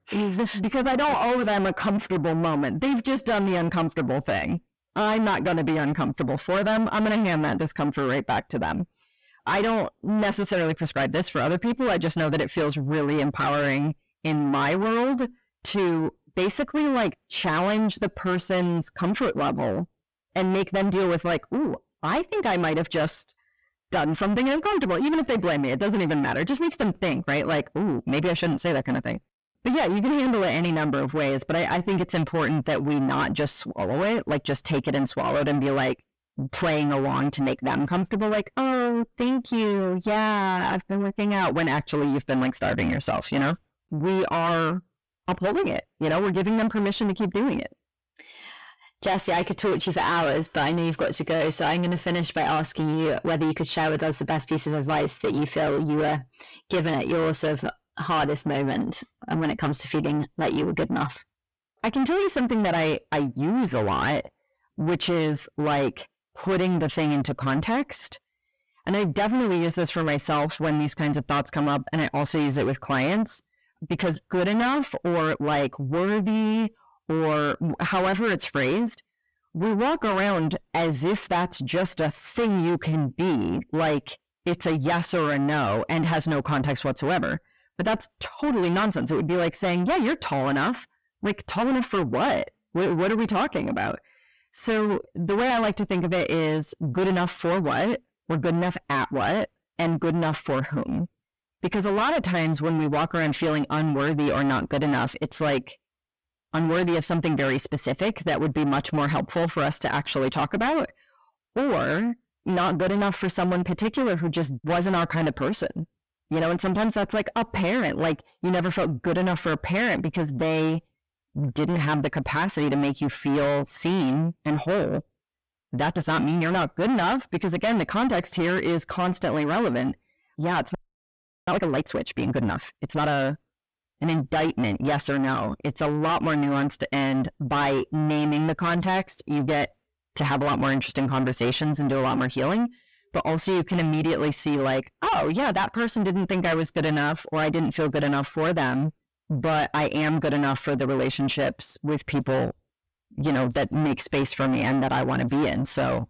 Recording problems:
distortion; heavy; 6 dB below the speech
high frequencies cut off; severe; nothing above 4 kHz
audio freezing; at 2:11 for 0.5 s

